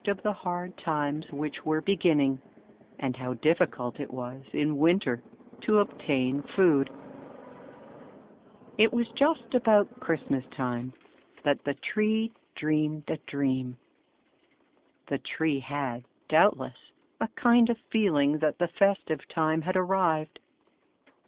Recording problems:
phone-call audio
traffic noise; faint; throughout; 25 dB below the speech

